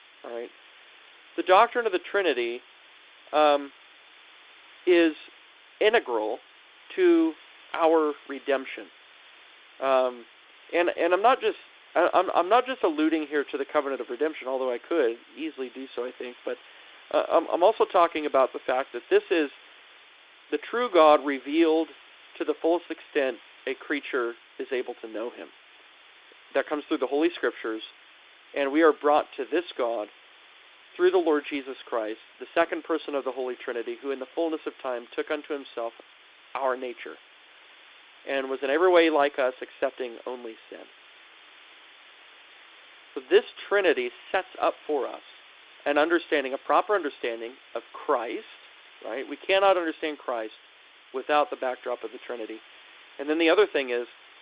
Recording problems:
phone-call audio
hiss; faint; throughout; 25 dB below the speech

